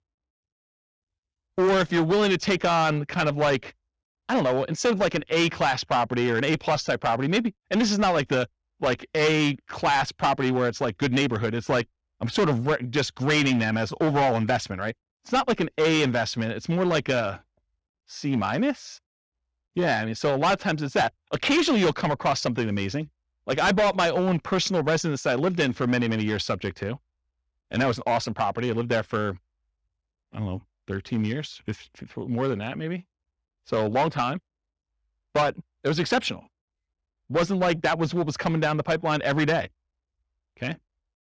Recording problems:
distortion; heavy; 8% of the sound clipped
high frequencies cut off; noticeable; nothing above 8 kHz

